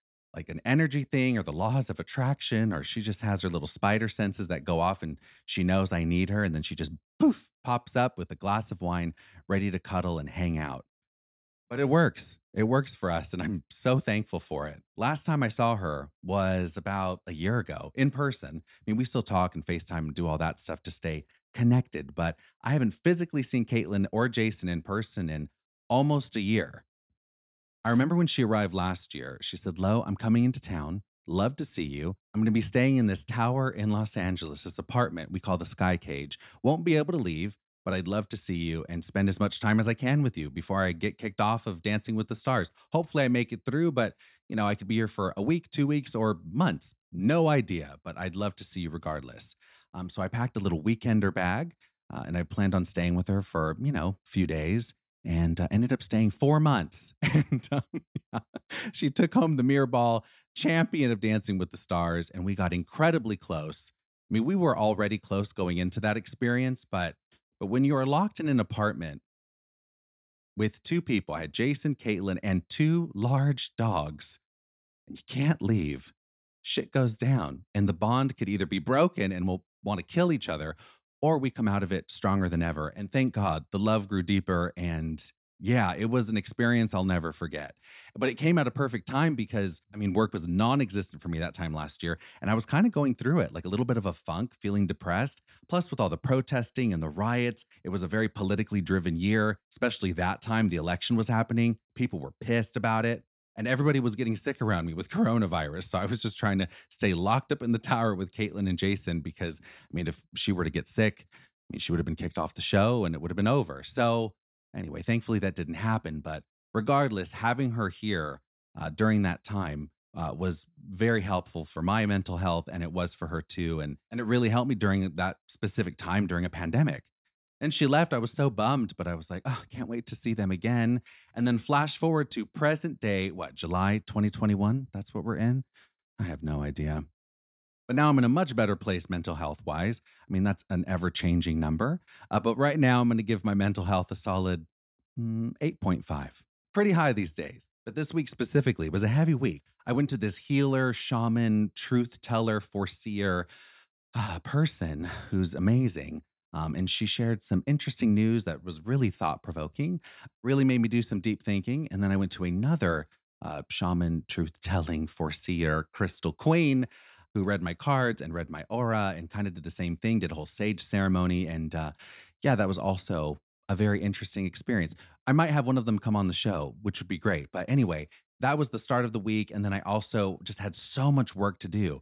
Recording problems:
high frequencies cut off; severe; nothing above 4 kHz

